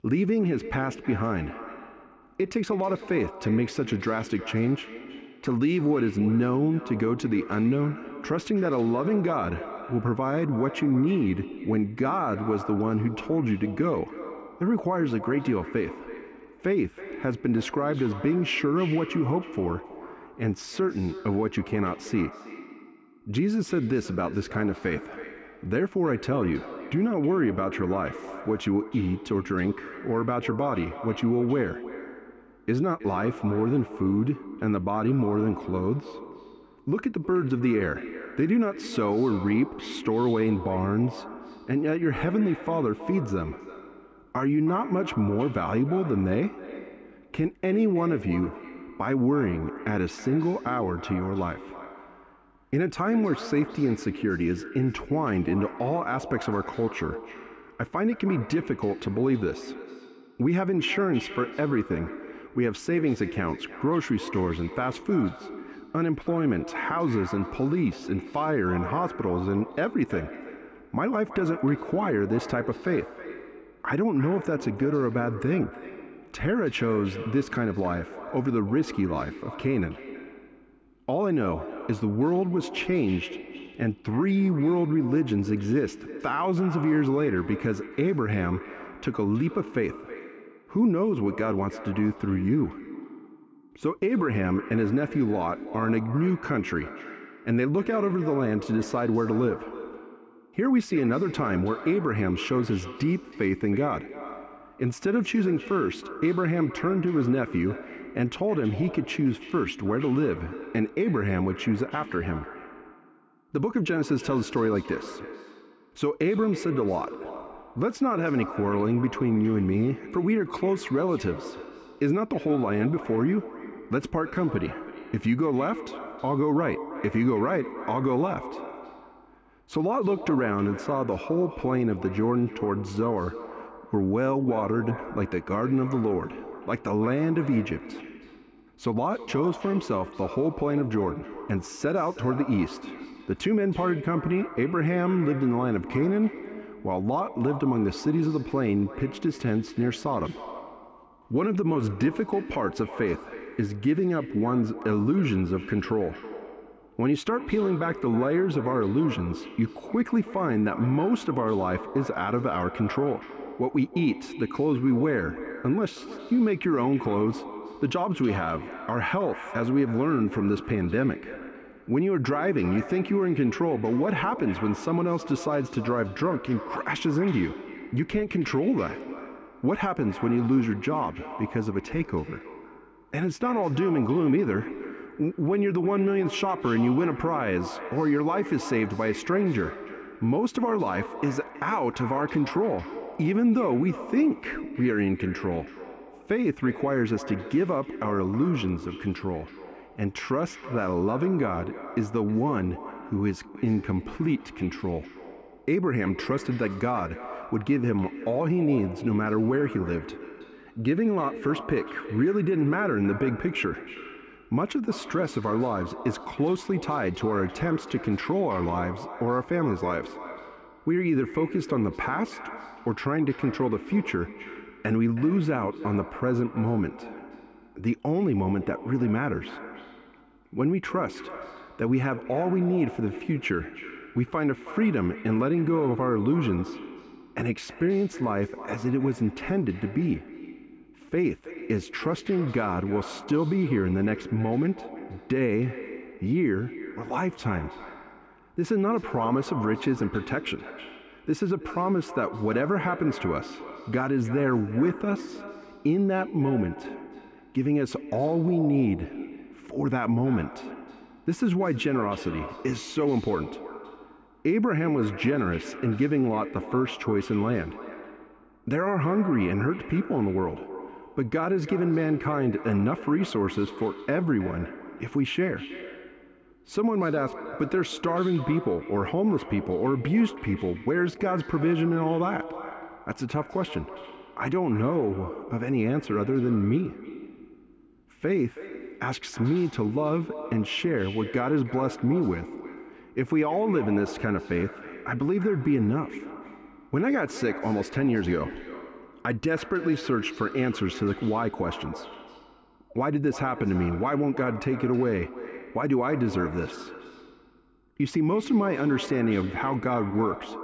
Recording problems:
echo of what is said; noticeable; throughout; 320 ms later, 15 dB below the speech
high frequencies cut off; noticeable; nothing above 8 kHz
muffled; very slightly; fading above 2.5 kHz

